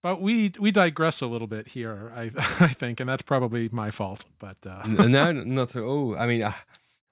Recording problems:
high frequencies cut off; severe; nothing above 4 kHz

